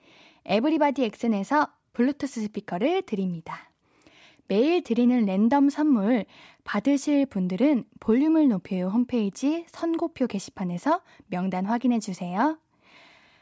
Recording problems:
high frequencies cut off; noticeable; nothing above 8 kHz

